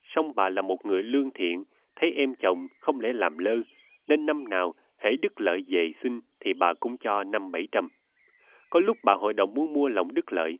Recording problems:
phone-call audio; nothing above 3.5 kHz

